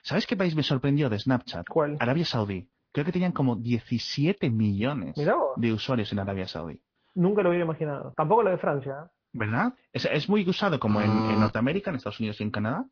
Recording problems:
high frequencies cut off; noticeable; nothing above 5.5 kHz
garbled, watery; slightly
alarm; noticeable; at 11 s; peak level with the speech

